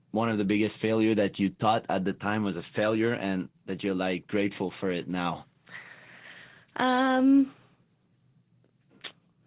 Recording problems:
high frequencies cut off; severe; nothing above 4 kHz
garbled, watery; slightly

